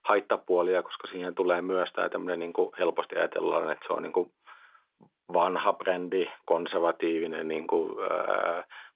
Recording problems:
phone-call audio; nothing above 3.5 kHz

